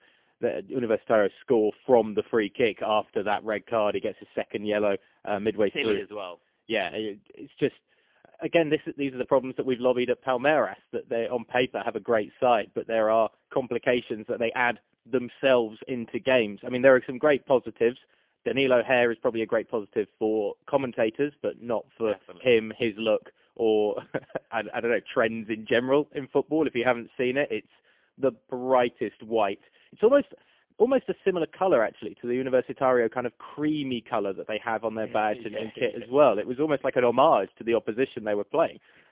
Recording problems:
phone-call audio; poor line; nothing above 3.5 kHz

